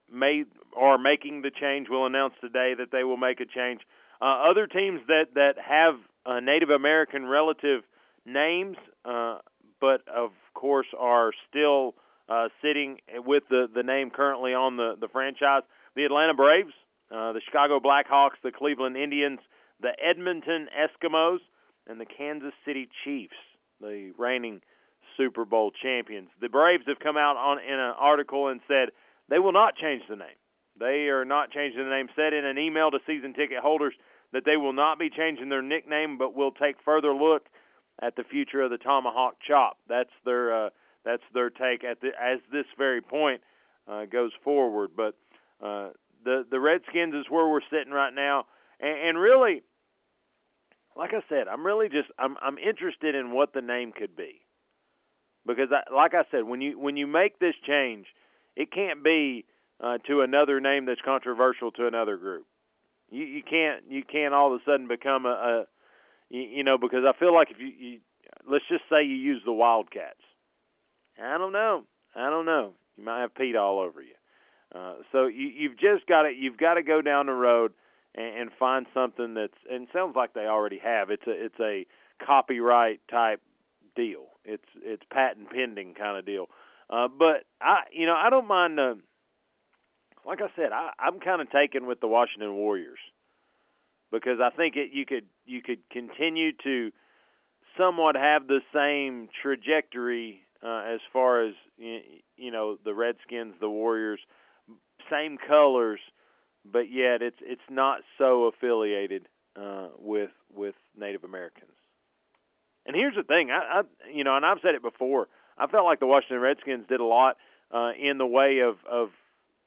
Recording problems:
phone-call audio; nothing above 3.5 kHz

